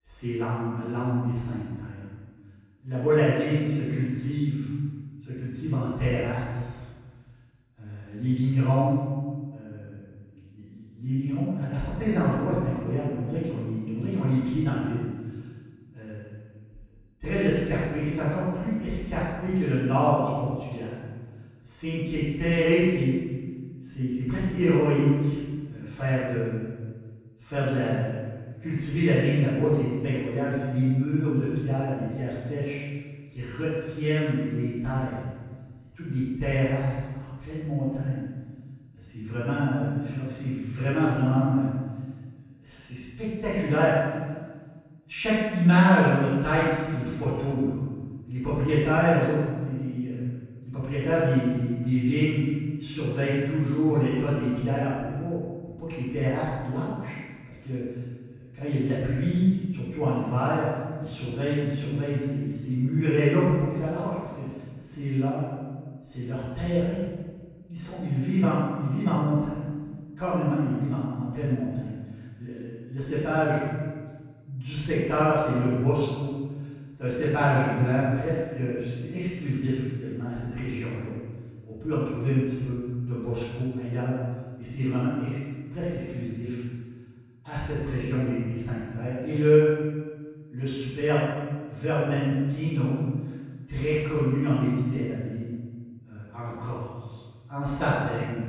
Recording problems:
room echo; strong; dies away in 1.4 s
off-mic speech; far
high frequencies cut off; severe; nothing above 4 kHz

